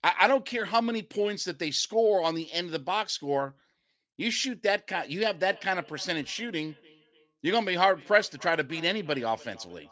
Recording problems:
high frequencies cut off; noticeable; nothing above 8 kHz
echo of what is said; faint; from 5 s on; 290 ms later, 25 dB below the speech

